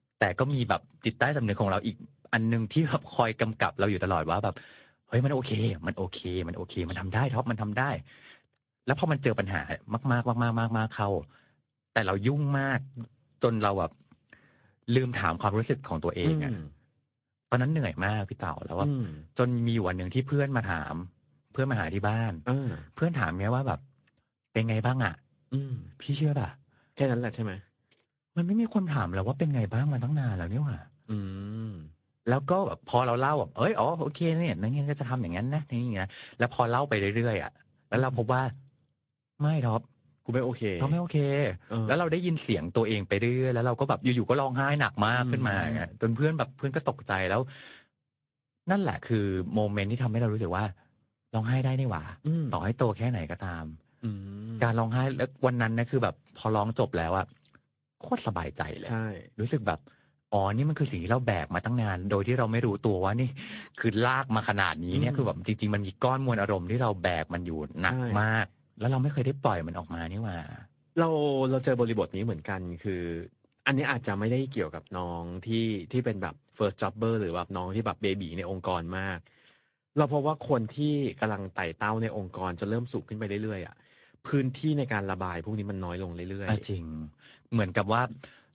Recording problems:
high frequencies cut off; severe; nothing above 4 kHz
garbled, watery; slightly

